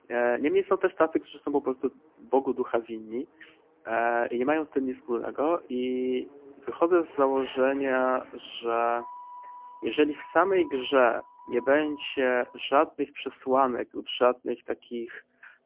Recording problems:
phone-call audio; poor line; nothing above 3 kHz
traffic noise; faint; throughout; 20 dB below the speech

